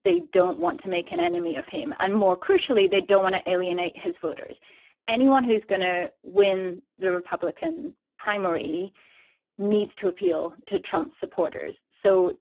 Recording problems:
phone-call audio; poor line

